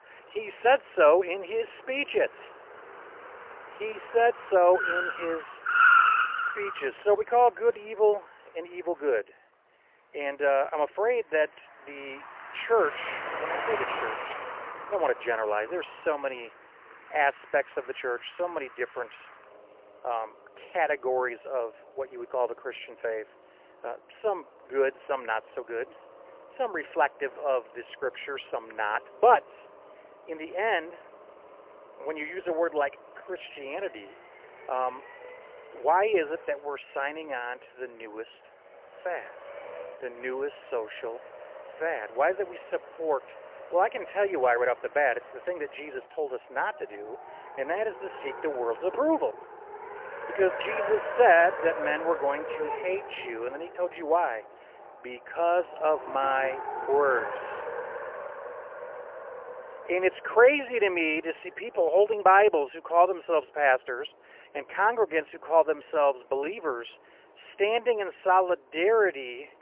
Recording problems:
phone-call audio; poor line; nothing above 3 kHz
traffic noise; loud; throughout; 5 dB below the speech

